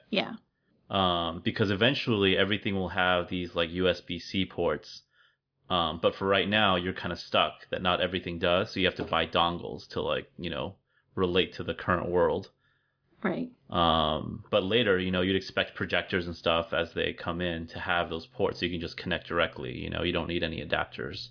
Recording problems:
high frequencies cut off; noticeable; nothing above 5.5 kHz

